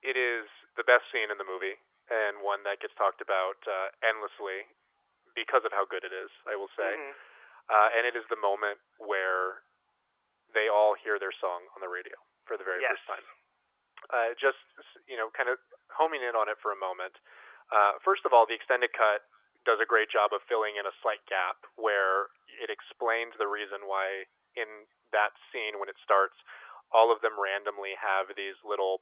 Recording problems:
thin; very; fading below 450 Hz
phone-call audio; nothing above 3.5 kHz
muffled; very slightly; fading above 2 kHz

